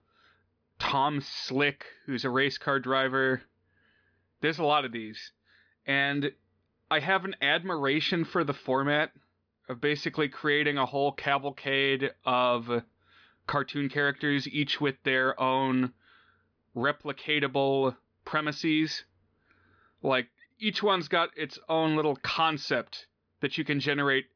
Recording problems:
high frequencies cut off; noticeable; nothing above 5.5 kHz

